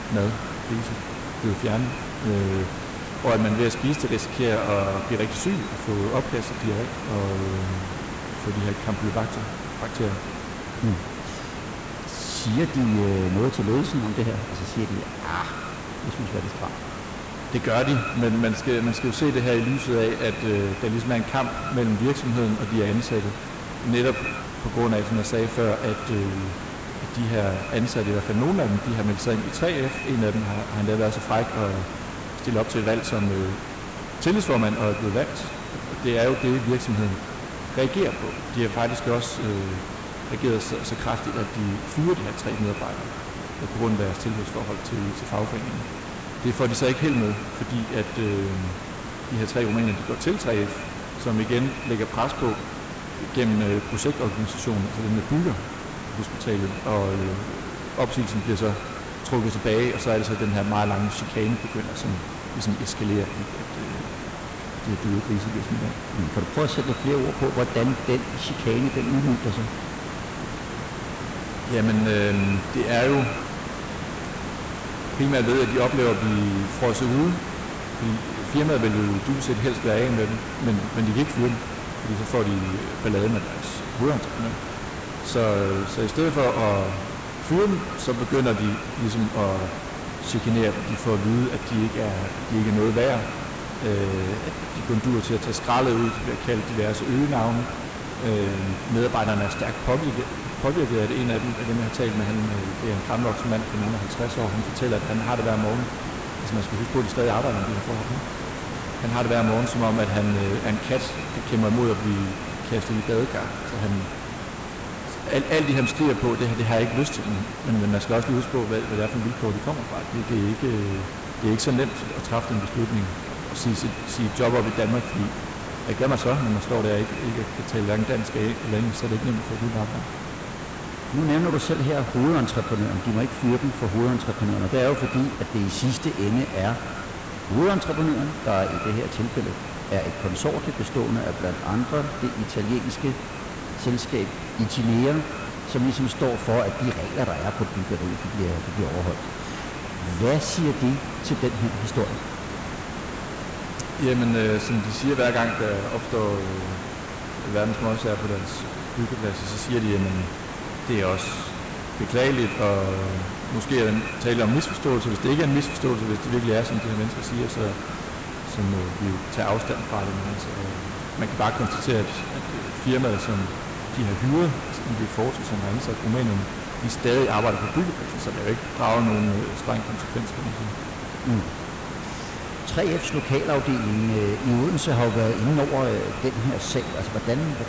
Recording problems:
echo of what is said; noticeable; throughout; 90 ms later, 10 dB below the speech
high frequencies cut off; noticeable; nothing above 8 kHz
distortion; slight; 5% of the sound clipped
hiss; loud; throughout; 7 dB below the speech

